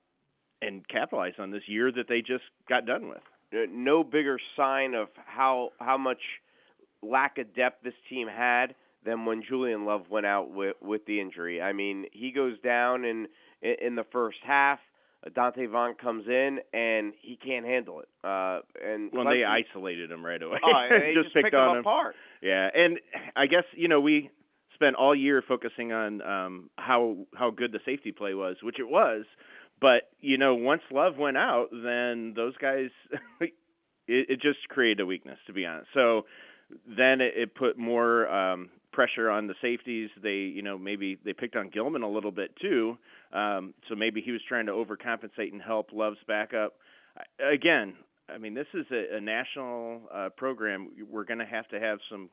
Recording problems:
phone-call audio; nothing above 3.5 kHz

